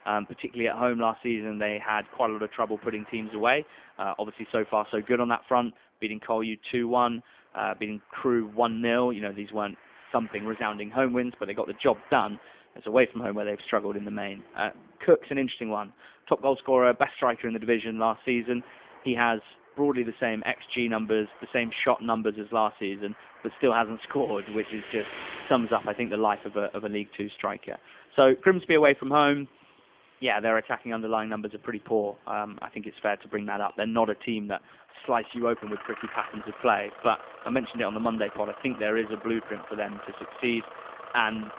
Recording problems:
phone-call audio; nothing above 3.5 kHz
traffic noise; noticeable; throughout; 20 dB below the speech

